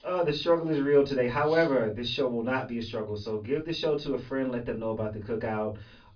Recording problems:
off-mic speech; far
high frequencies cut off; noticeable; nothing above 5.5 kHz
room echo; very slight; dies away in 0.2 s

